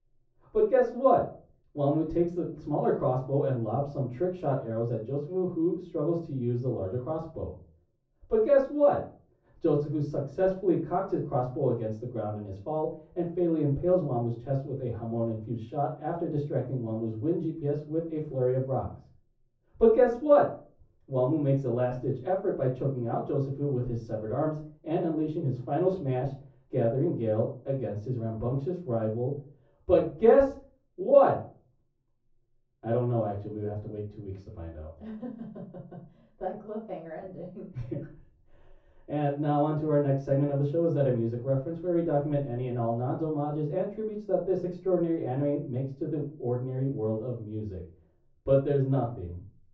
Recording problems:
off-mic speech; far
room echo; slight; dies away in 0.3 s
muffled; very slightly; fading above 1.5 kHz
high frequencies cut off; slight; nothing above 8 kHz

